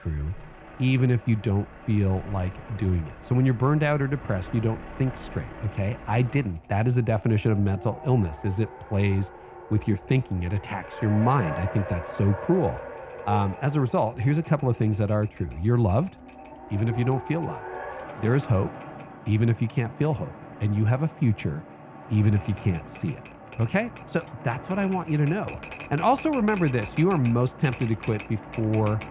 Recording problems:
high frequencies cut off; severe; nothing above 4 kHz
muffled; very slightly; fading above 2.5 kHz
household noises; noticeable; throughout; 20 dB below the speech
traffic noise; noticeable; throughout; 15 dB below the speech

